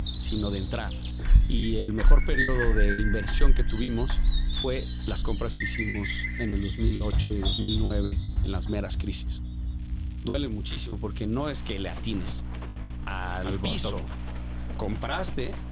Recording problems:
high frequencies cut off; severe; nothing above 4 kHz
animal sounds; very loud; throughout; 2 dB above the speech
electrical hum; noticeable; throughout; 60 Hz, 15 dB below the speech
crackling; faint; from 5.5 to 8 s and from 10 to 12 s; 25 dB below the speech
choppy; very; from 1.5 to 3 s, from 4 to 8 s and at 10 s; 11% of the speech affected

